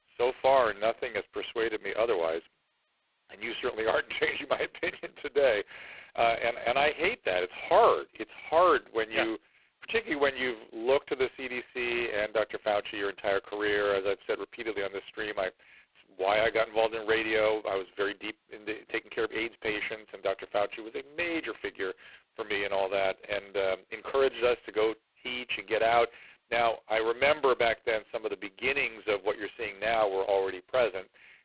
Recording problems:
phone-call audio; poor line; nothing above 4 kHz

